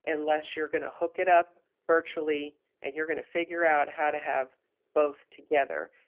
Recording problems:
phone-call audio; nothing above 3 kHz

